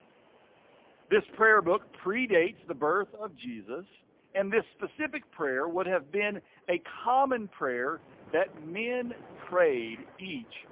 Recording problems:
phone-call audio; poor line
wind in the background; faint; throughout; 25 dB below the speech

